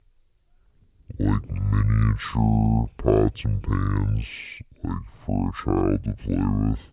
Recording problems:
high frequencies cut off; severe; nothing above 4 kHz
wrong speed and pitch; too slow and too low; 0.6 times normal speed

